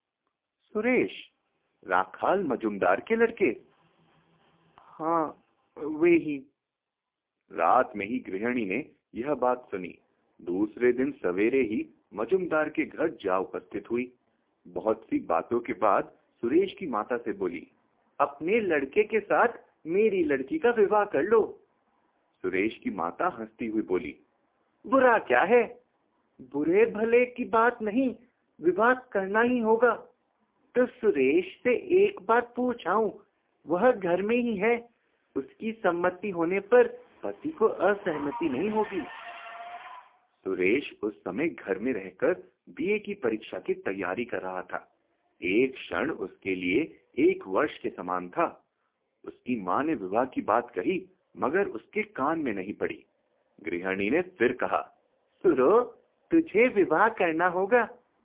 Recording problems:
phone-call audio; poor line
traffic noise; noticeable; throughout; 20 dB below the speech

